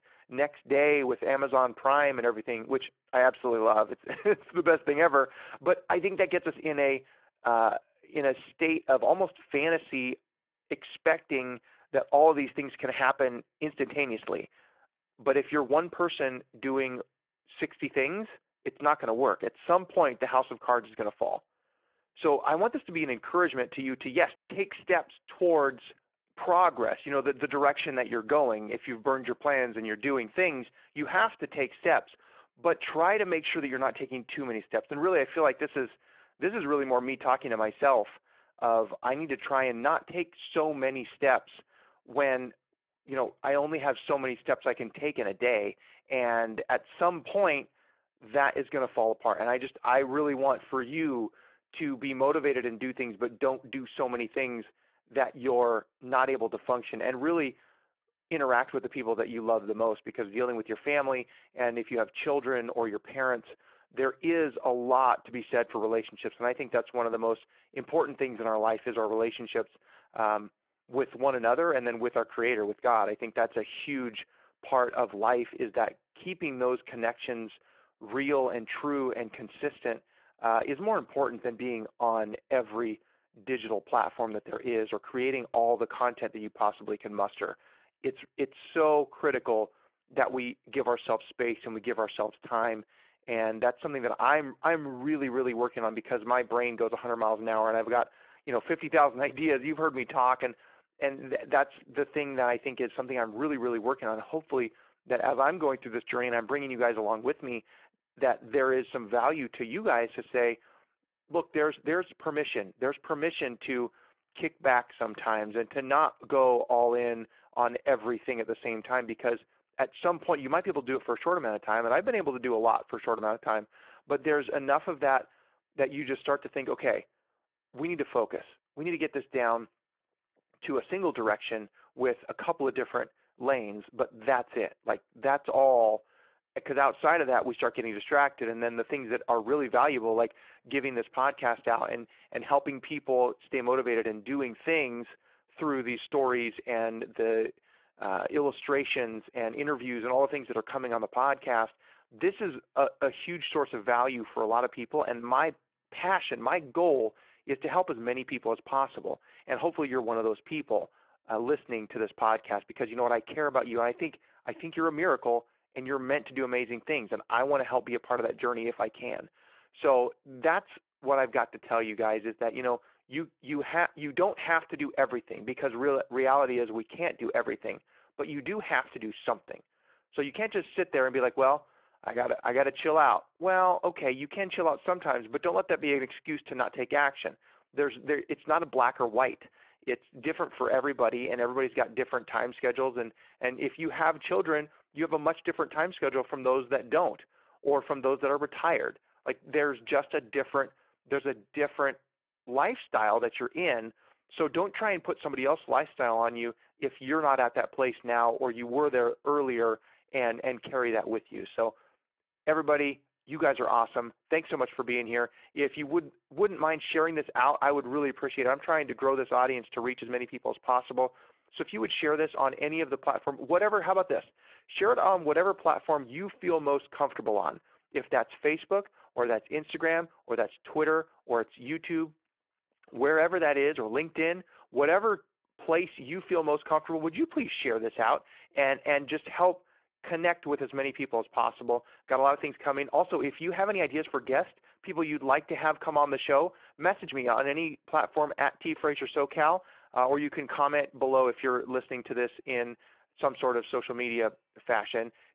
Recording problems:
phone-call audio

